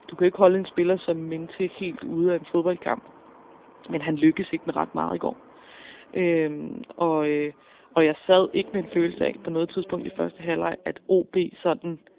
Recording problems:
phone-call audio
traffic noise; faint; throughout; 25 dB below the speech

